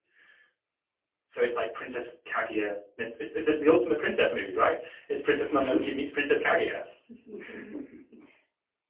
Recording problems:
phone-call audio; poor line
off-mic speech; far
room echo; very slight; dies away in 0.3 s

